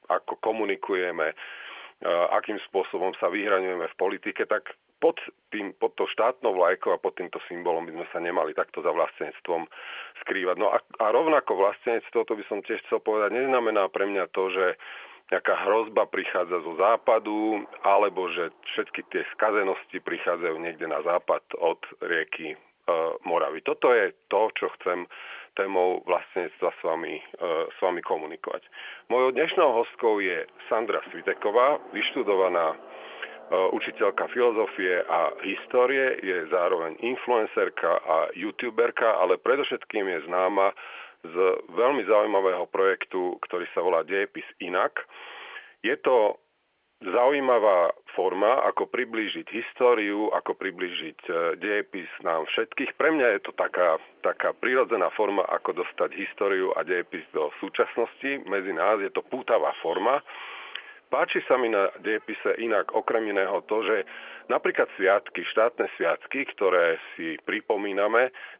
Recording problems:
phone-call audio; nothing above 3.5 kHz
traffic noise; faint; throughout; 25 dB below the speech

